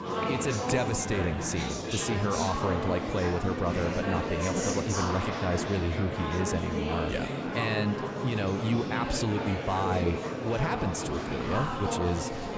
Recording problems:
high frequencies cut off; noticeable; nothing above 8 kHz
murmuring crowd; loud; throughout; 1 dB below the speech

